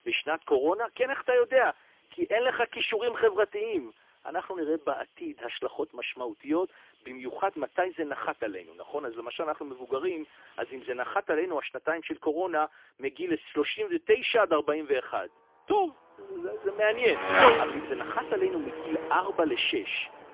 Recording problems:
phone-call audio; poor line; nothing above 3.5 kHz
traffic noise; very loud; throughout; 2 dB above the speech

